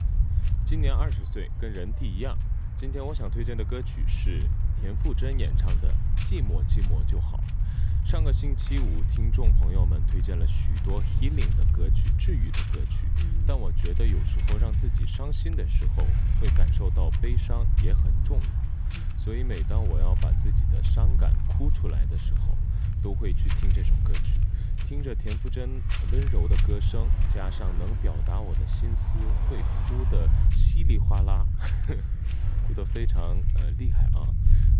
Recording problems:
high frequencies cut off; severe; nothing above 4 kHz
wind noise on the microphone; heavy; 7 dB below the speech
low rumble; loud; throughout; 3 dB below the speech
traffic noise; noticeable; throughout; 15 dB below the speech

